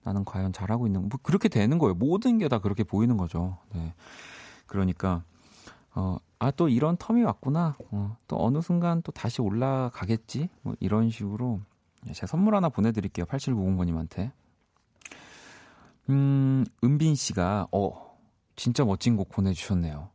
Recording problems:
high frequencies cut off; noticeable; nothing above 8 kHz

